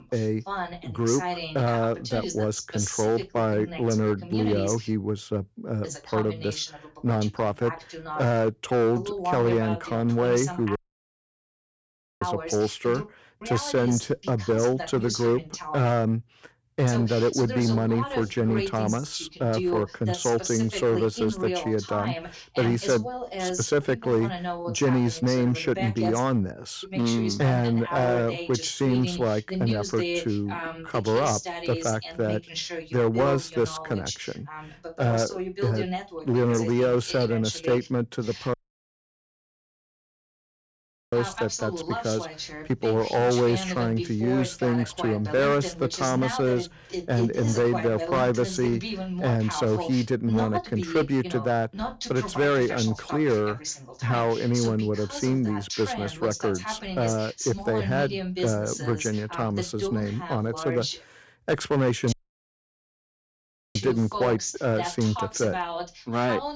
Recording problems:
high frequencies cut off; noticeable; nothing above 8 kHz
distortion; slight; 5% of the sound clipped
voice in the background; loud; throughout; 7 dB below the speech
audio cutting out; at 11 s for 1.5 s, at 39 s for 2.5 s and at 1:02 for 1.5 s

